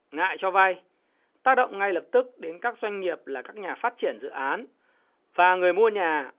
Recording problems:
phone-call audio; nothing above 3.5 kHz

